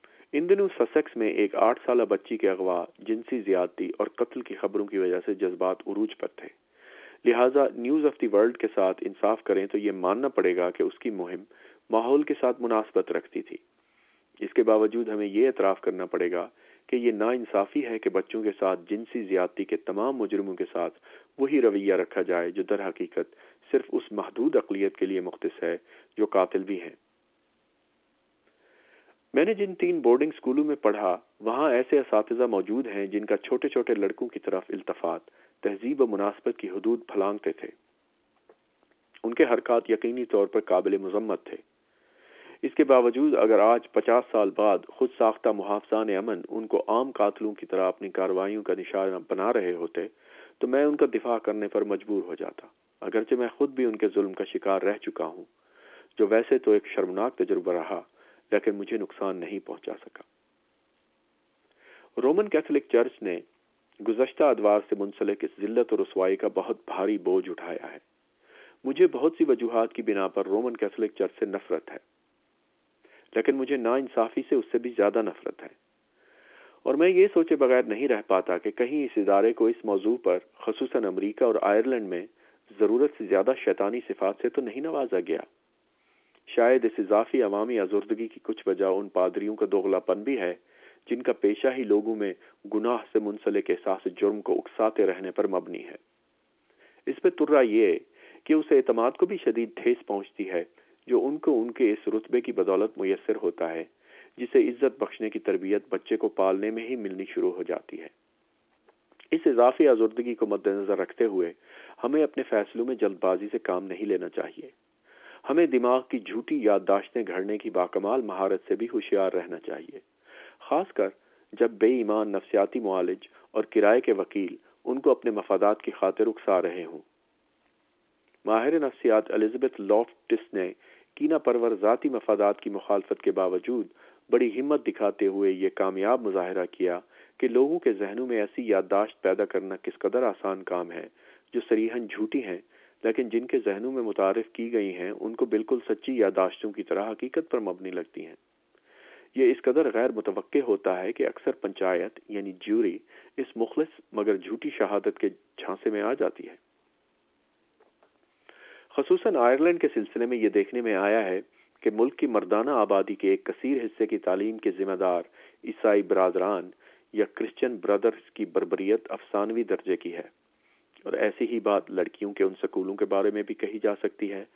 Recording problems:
phone-call audio

